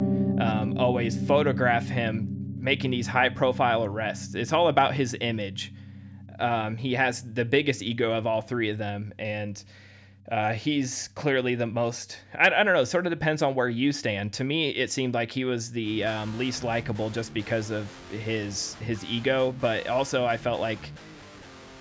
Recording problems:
high frequencies cut off; noticeable; nothing above 8 kHz
background music; loud; throughout; 9 dB below the speech

